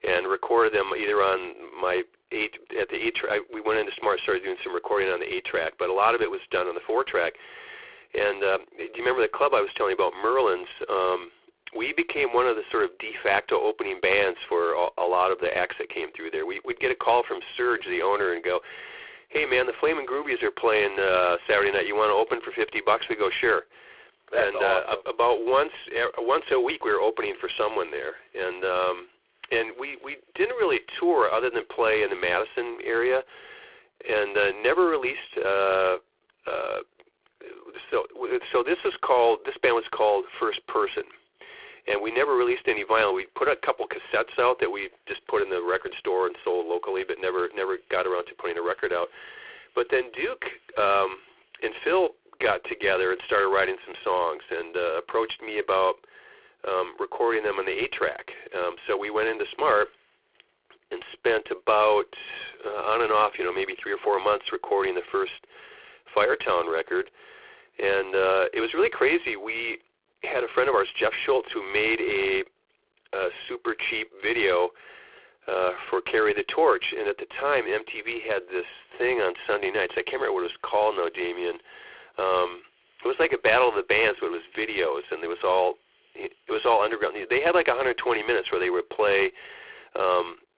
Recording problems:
phone-call audio; poor line

